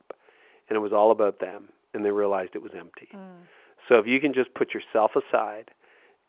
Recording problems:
phone-call audio; nothing above 3.5 kHz

